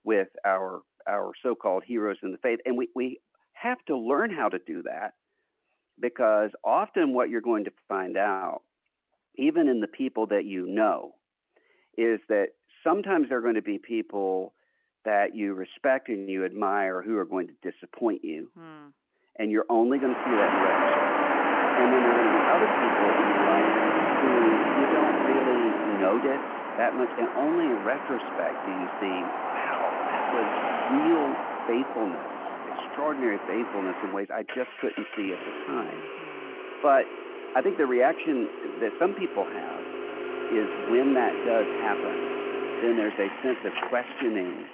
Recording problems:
phone-call audio
traffic noise; loud; from 20 s on; 1 dB below the speech

